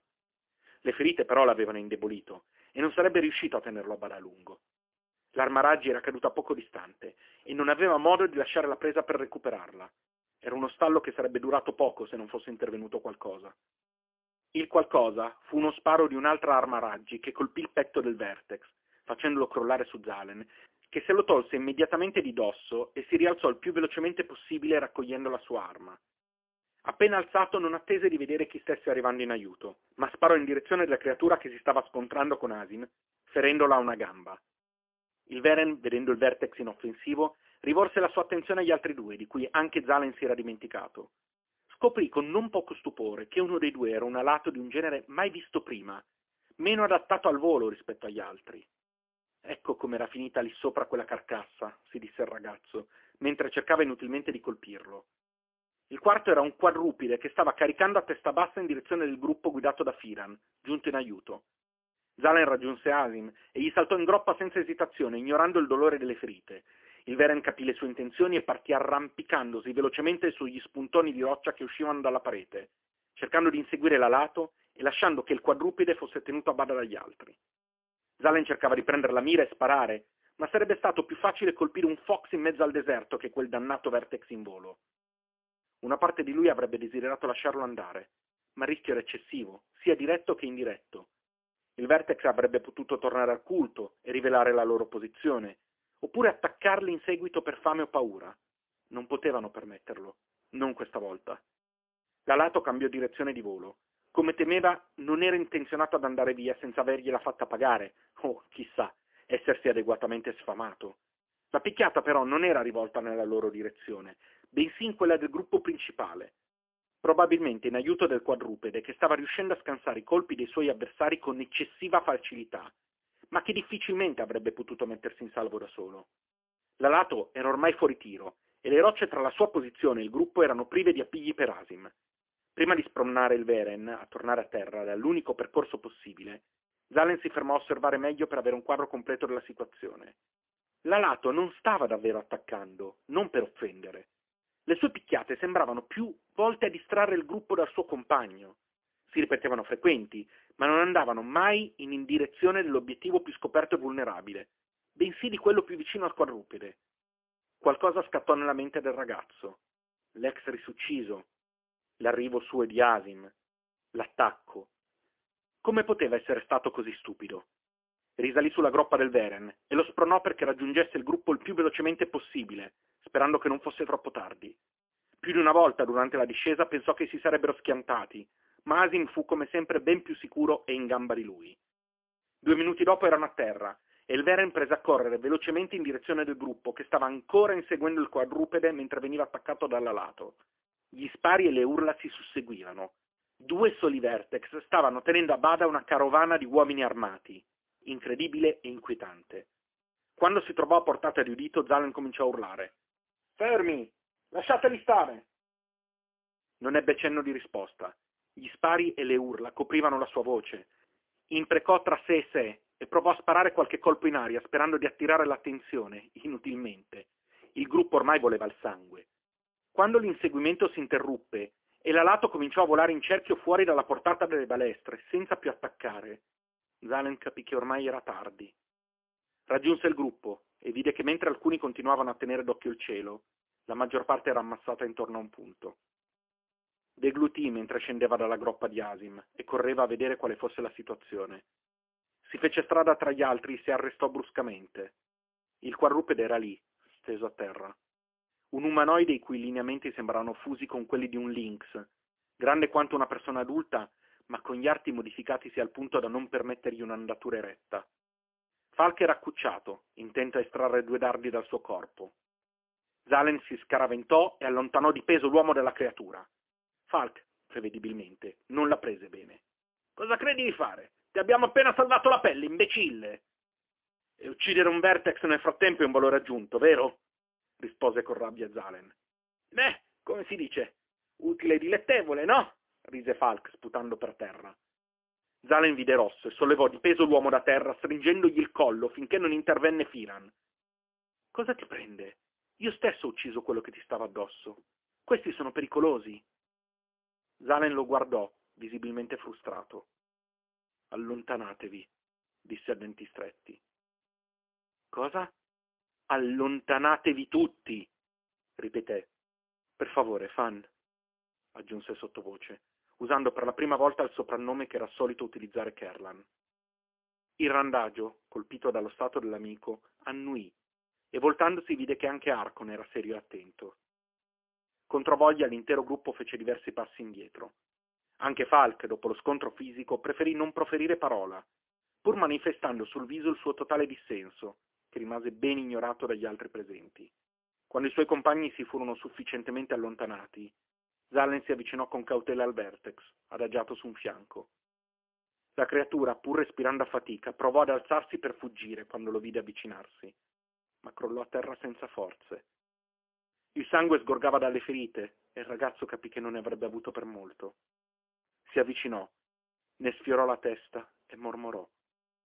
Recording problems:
phone-call audio; poor line; nothing above 3 kHz

